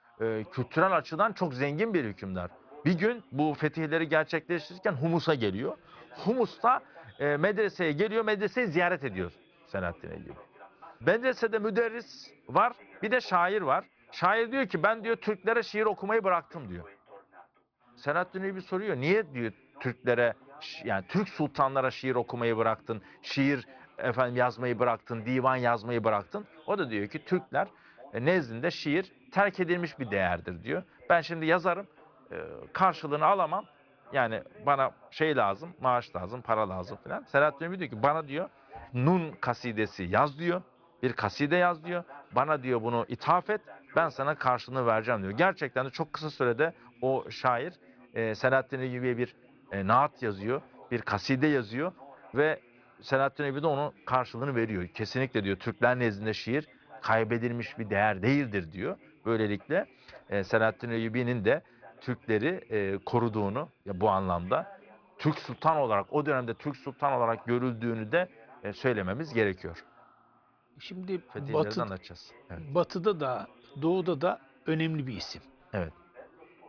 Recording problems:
high frequencies cut off; noticeable; nothing above 5.5 kHz
background chatter; faint; throughout; 2 voices, 25 dB below the speech

